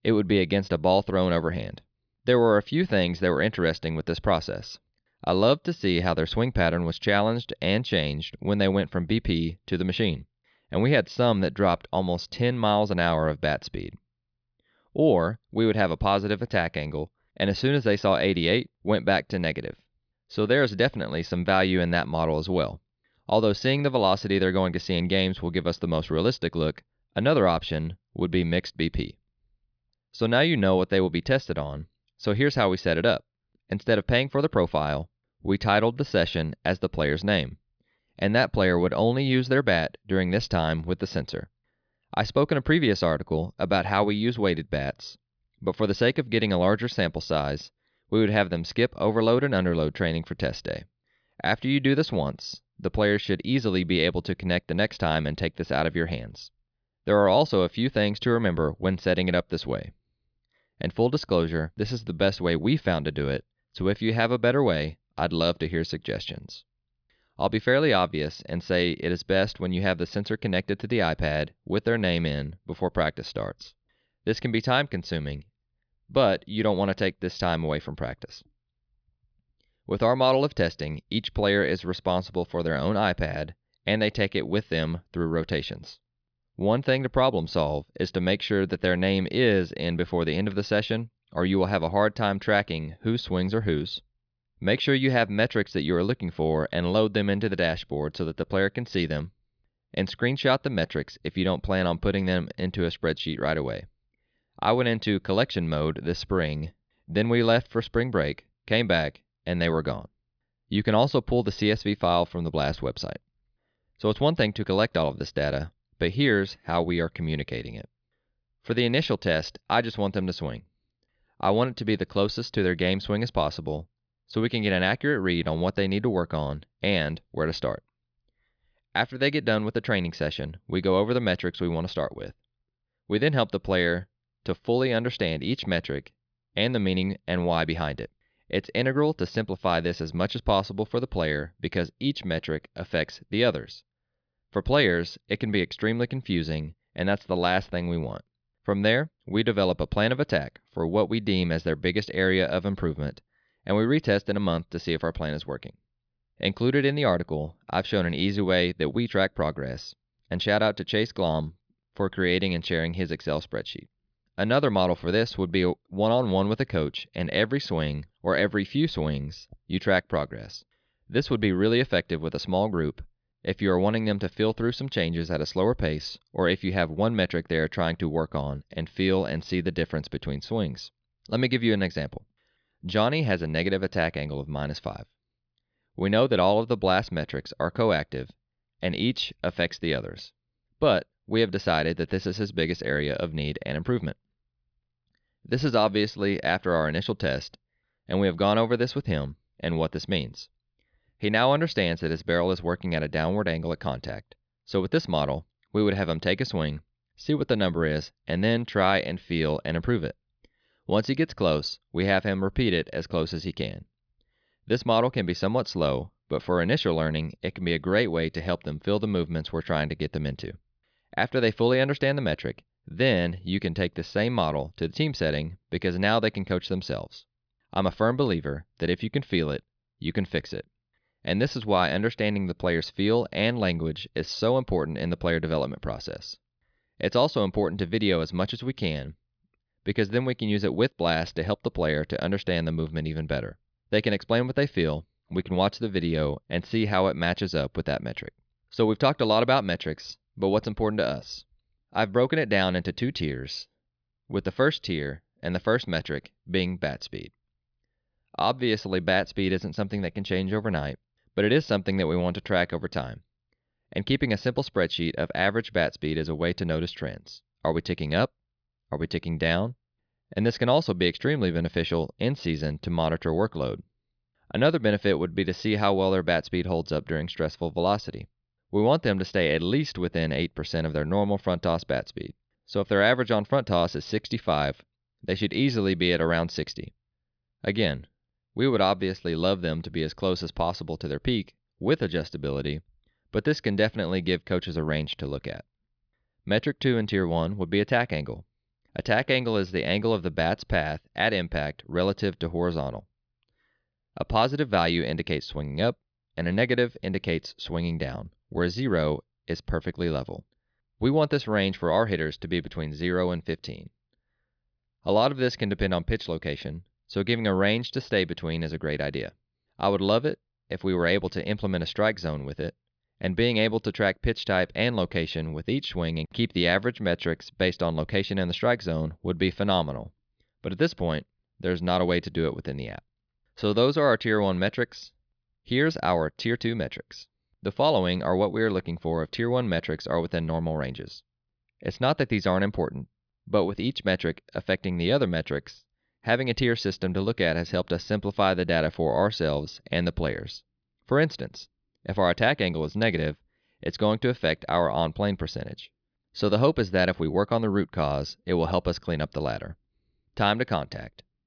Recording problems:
high frequencies cut off; noticeable; nothing above 5.5 kHz

